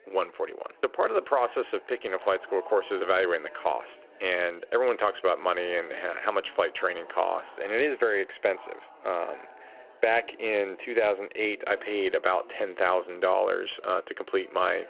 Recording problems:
phone-call audio
chatter from many people; faint; throughout; 20 dB below the speech

